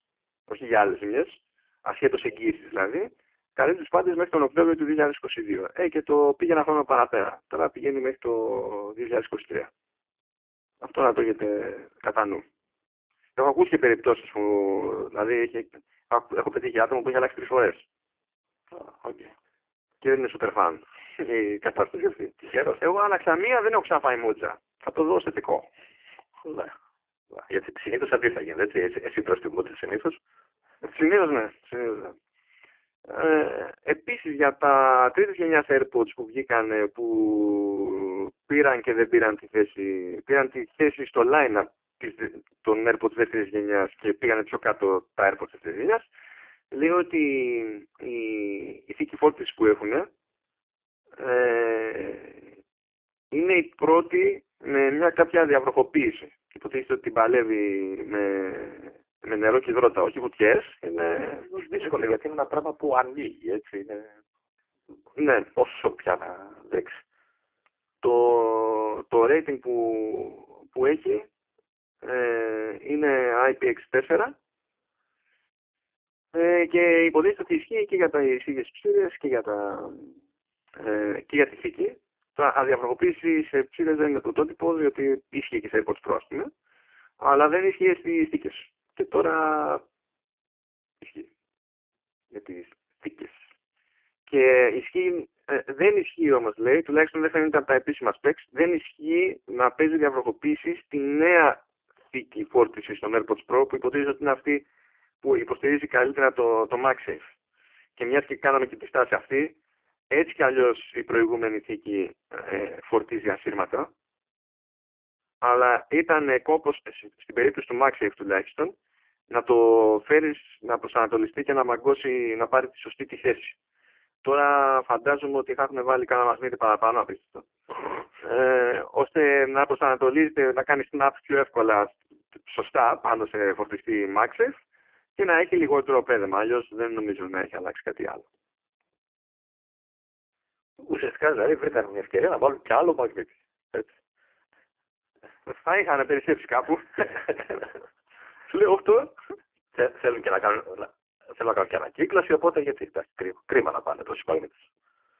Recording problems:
phone-call audio; poor line

